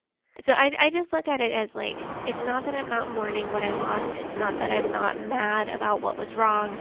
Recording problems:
phone-call audio; poor line; nothing above 3.5 kHz
wind in the background; loud; from 2 s on; 8 dB below the speech

